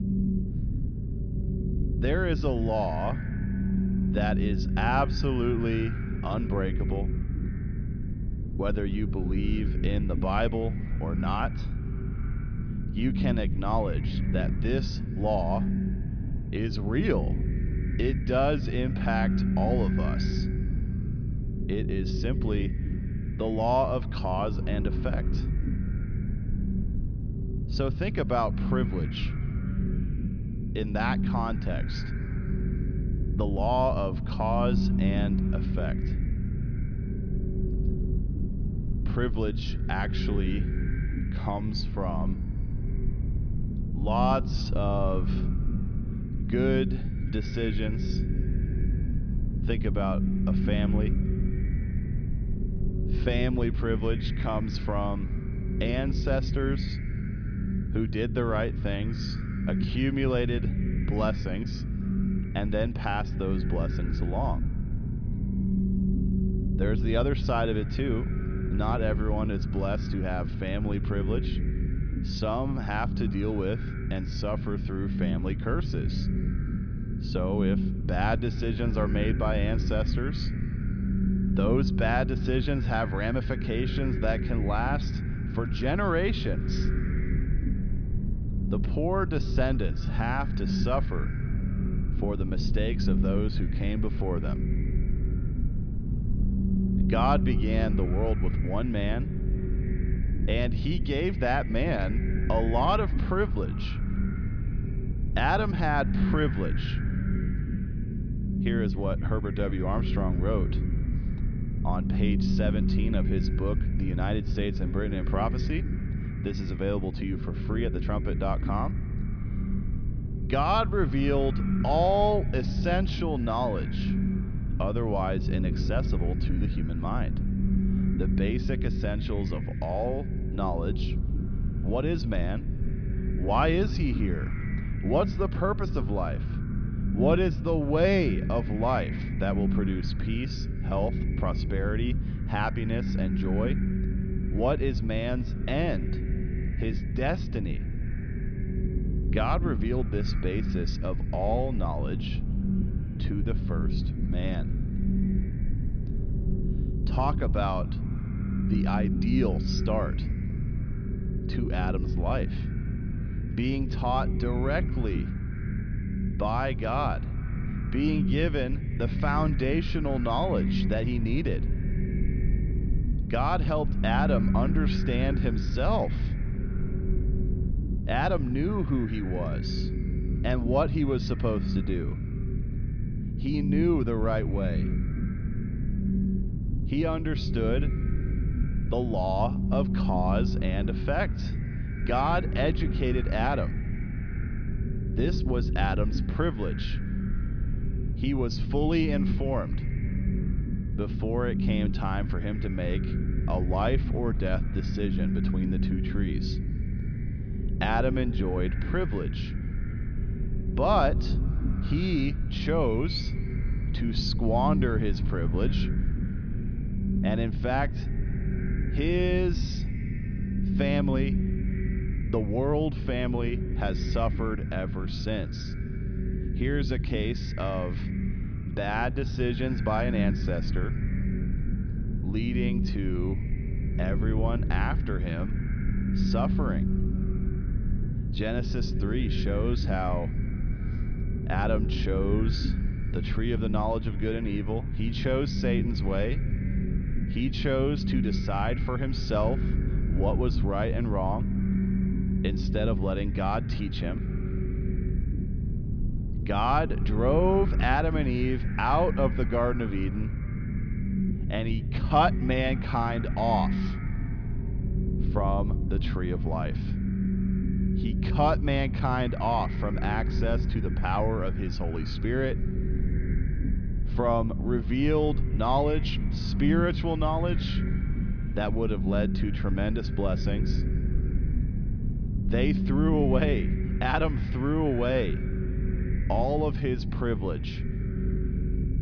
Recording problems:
high frequencies cut off; noticeable; nothing above 5.5 kHz
echo of what is said; faint; throughout; 260 ms later, 20 dB below the speech
low rumble; loud; throughout; 9 dB below the speech

